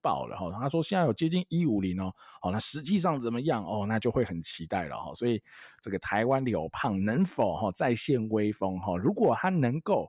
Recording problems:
high frequencies cut off; severe; nothing above 4 kHz

